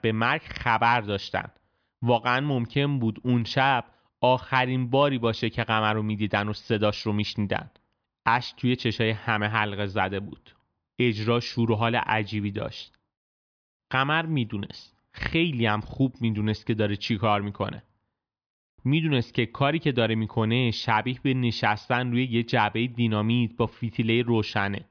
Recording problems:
high frequencies cut off; noticeable; nothing above 5.5 kHz

